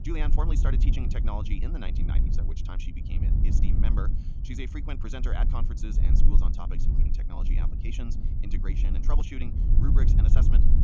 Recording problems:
wrong speed, natural pitch; too fast; 1.5 times normal speed
high frequencies cut off; noticeable; nothing above 8 kHz
low rumble; loud; throughout; 3 dB below the speech

